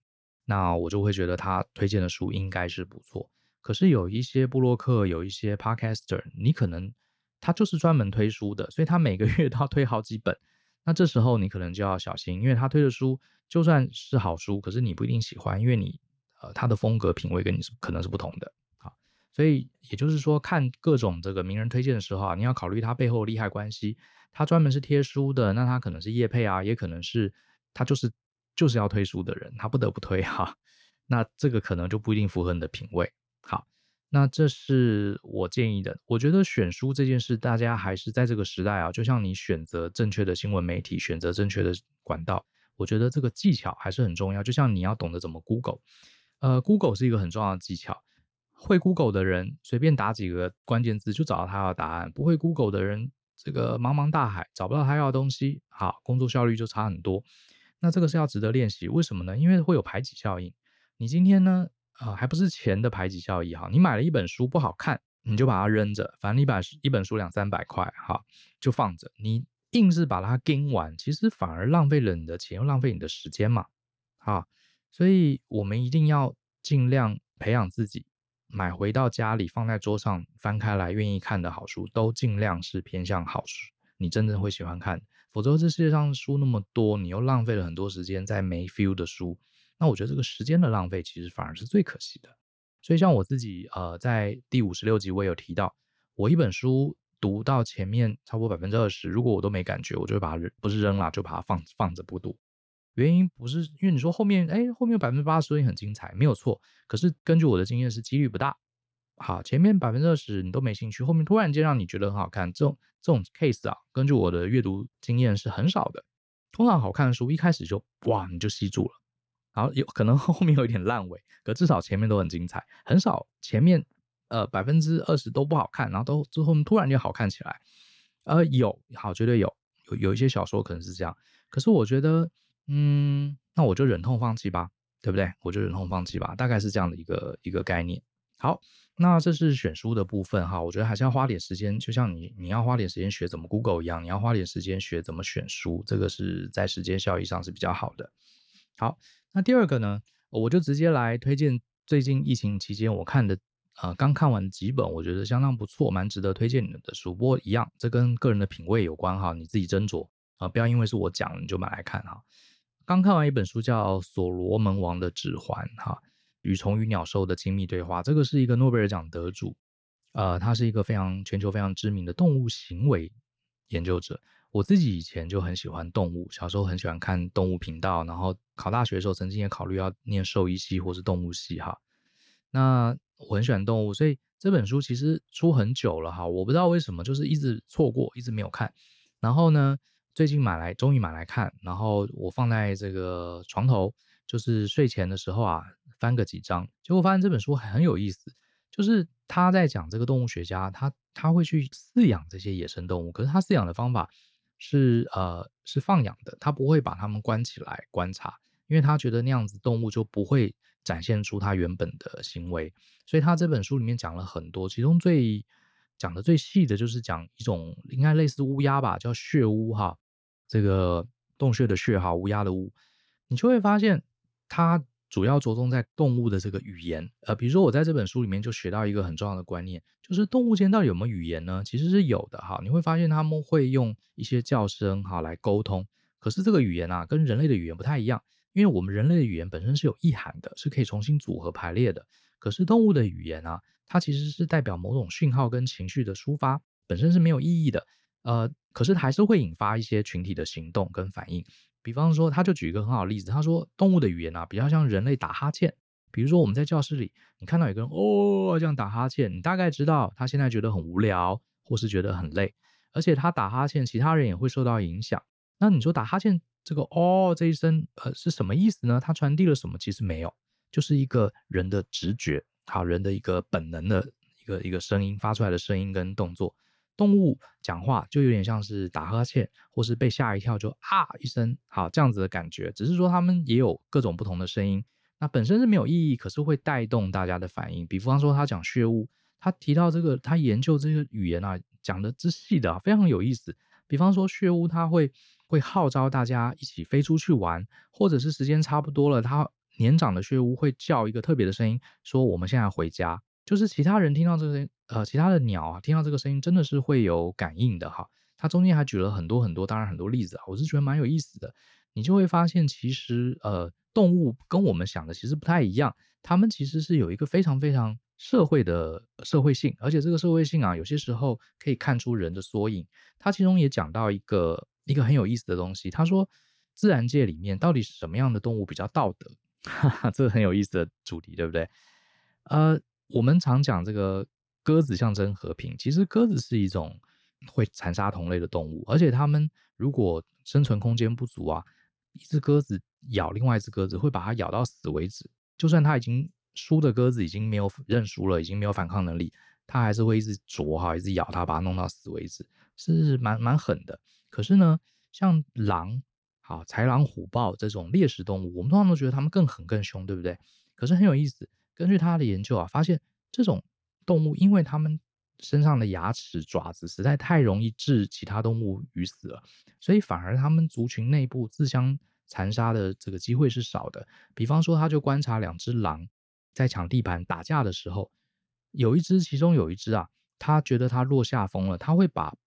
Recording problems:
high frequencies cut off; noticeable; nothing above 8 kHz

